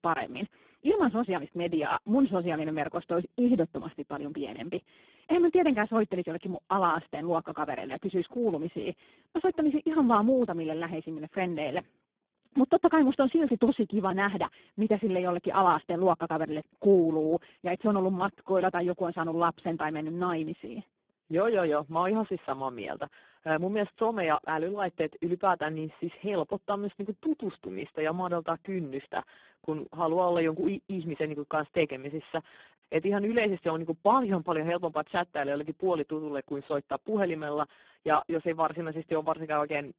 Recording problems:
phone-call audio; poor line

